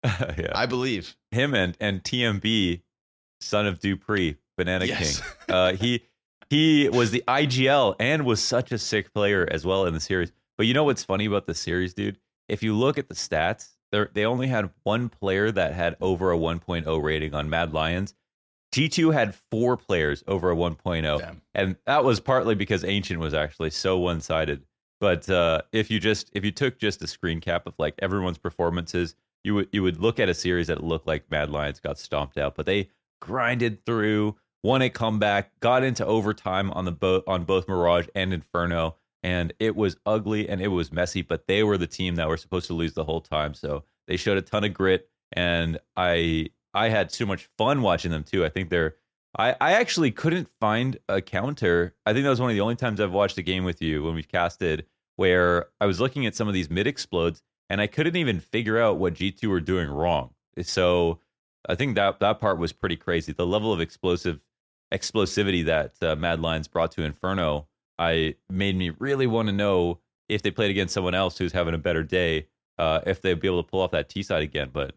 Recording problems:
high frequencies cut off; noticeable; nothing above 8 kHz

